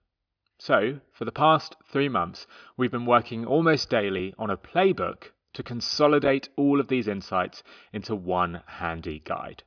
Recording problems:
high frequencies cut off; noticeable; nothing above 5.5 kHz

